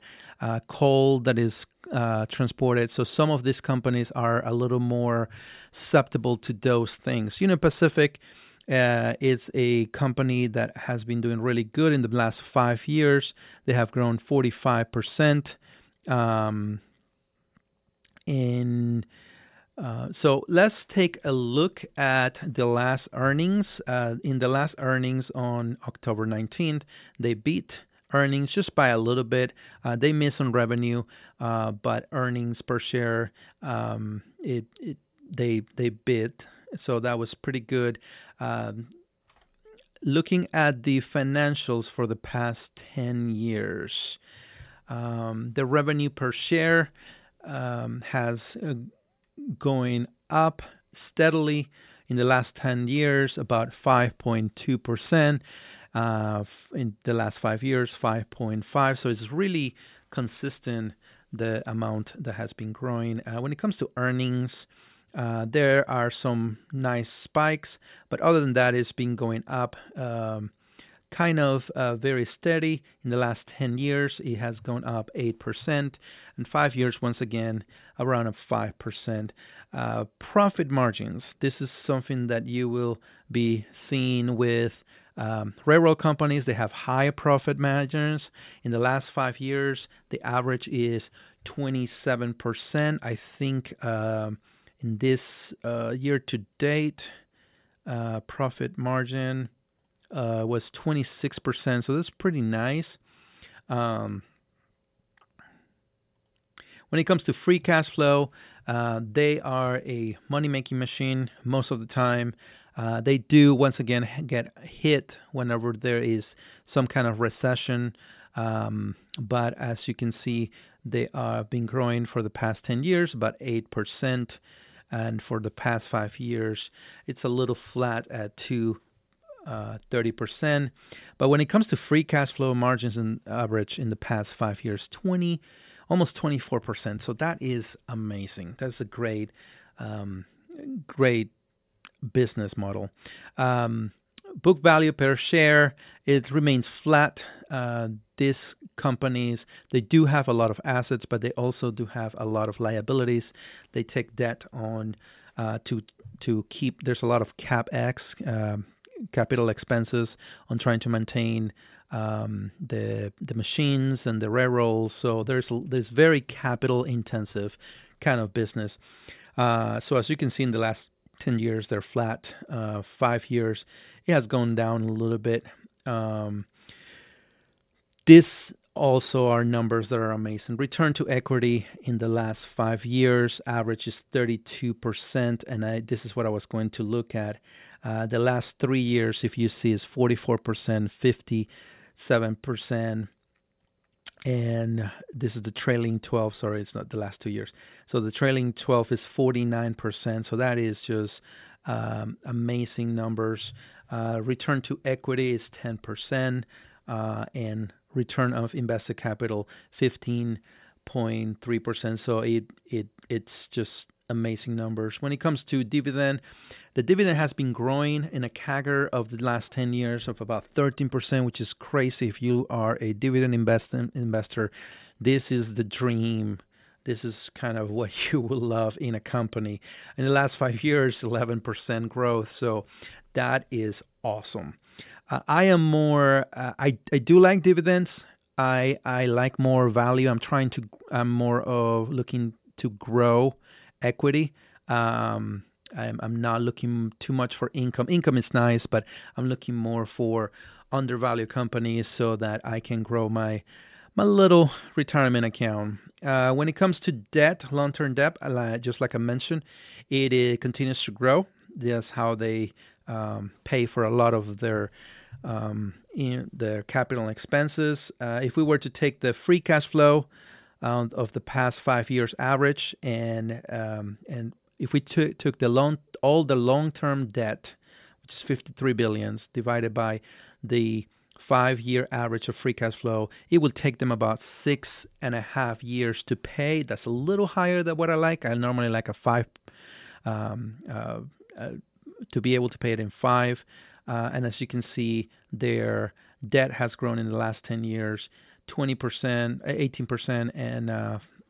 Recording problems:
high frequencies cut off; severe; nothing above 4 kHz

